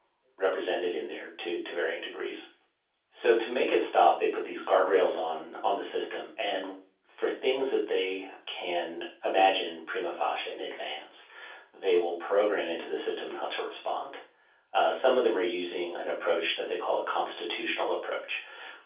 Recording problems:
off-mic speech; far
room echo; slight; dies away in 0.3 s
phone-call audio; nothing above 3.5 kHz

